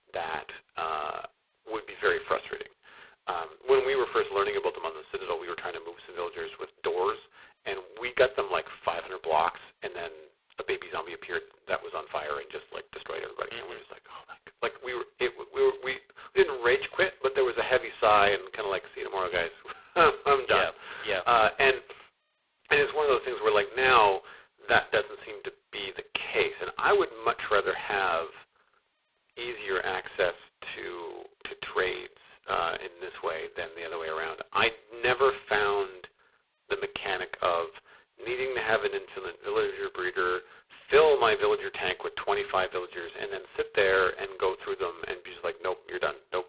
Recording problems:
phone-call audio; poor line; nothing above 4 kHz

